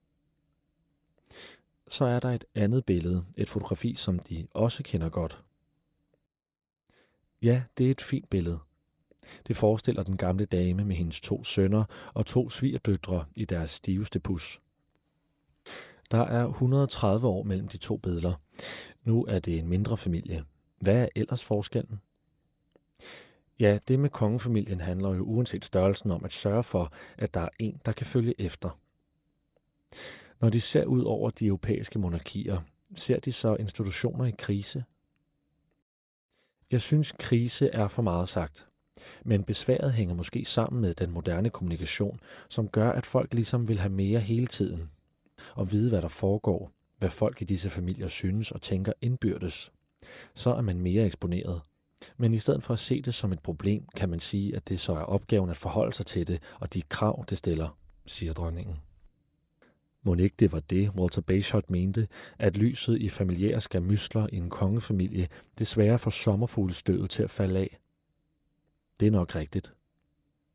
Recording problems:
high frequencies cut off; severe; nothing above 4 kHz

